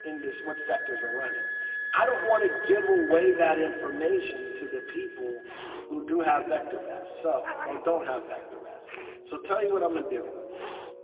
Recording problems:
phone-call audio; poor line; nothing above 3.5 kHz
room echo; slight; dies away in 1.9 s
off-mic speech; somewhat distant
background music; loud; throughout; 7 dB below the speech
animal sounds; noticeable; throughout; 15 dB below the speech

